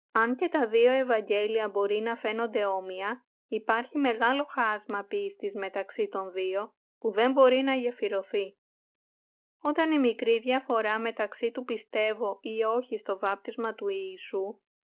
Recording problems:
phone-call audio

